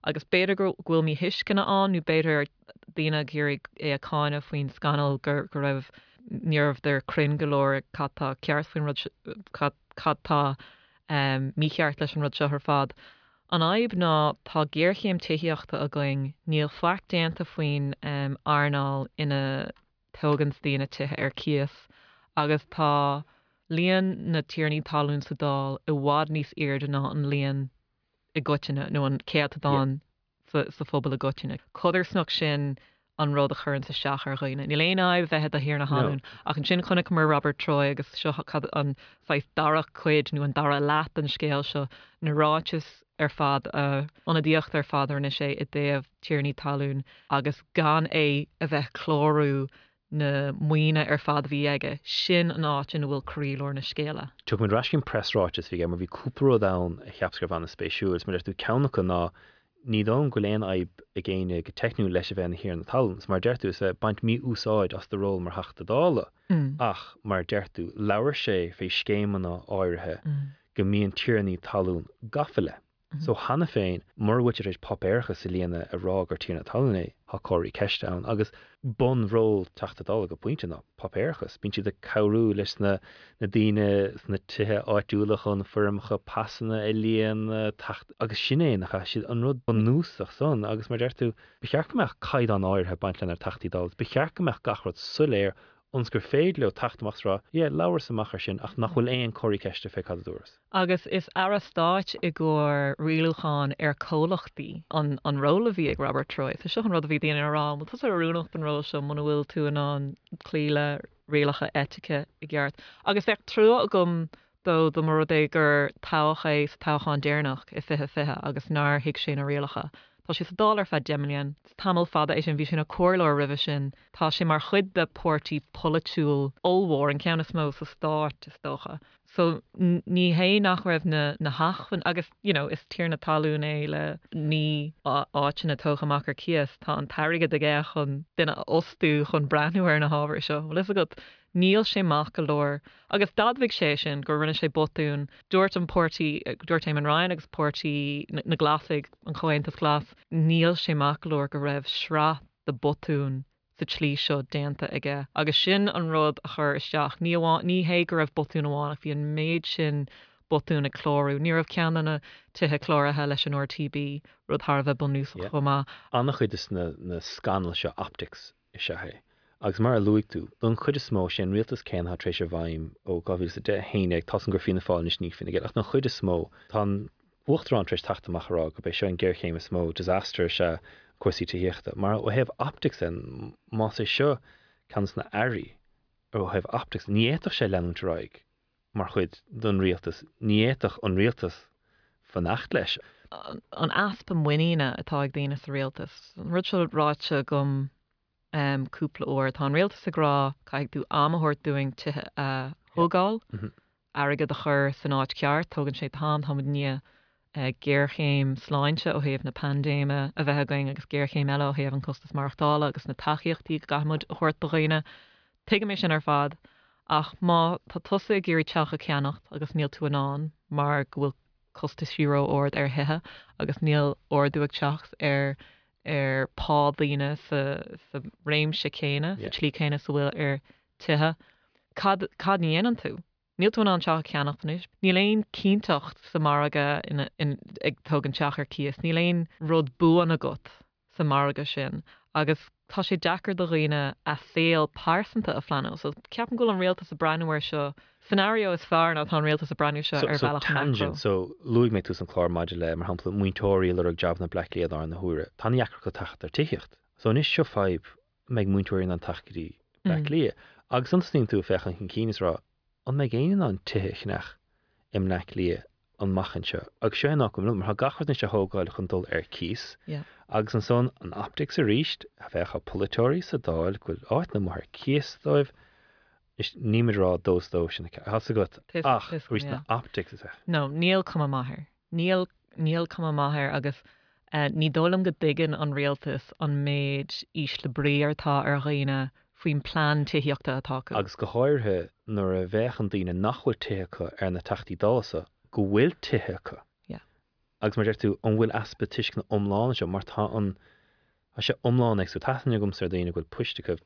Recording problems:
high frequencies cut off; noticeable; nothing above 5.5 kHz

